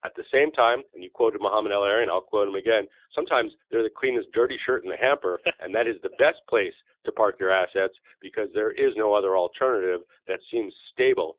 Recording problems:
thin; very; fading below 300 Hz
phone-call audio; nothing above 3.5 kHz

